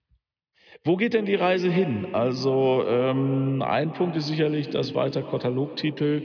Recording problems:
echo of what is said; noticeable; throughout; 240 ms later, 10 dB below the speech
high frequencies cut off; noticeable; nothing above 5.5 kHz

